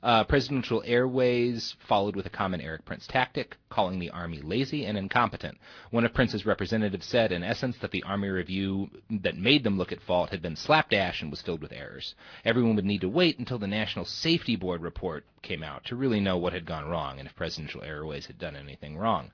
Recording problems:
high frequencies cut off; noticeable; nothing above 5.5 kHz
garbled, watery; slightly

